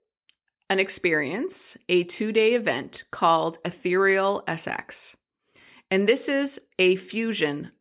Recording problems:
high frequencies cut off; severe; nothing above 4 kHz

